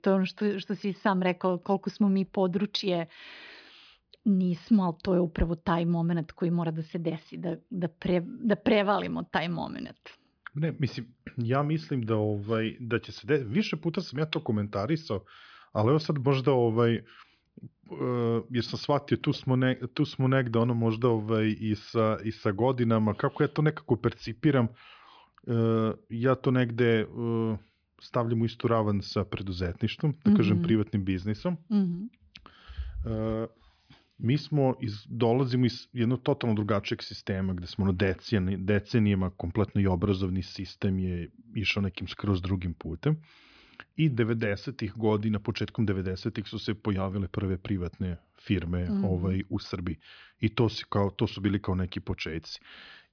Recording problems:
high frequencies cut off; noticeable; nothing above 5.5 kHz

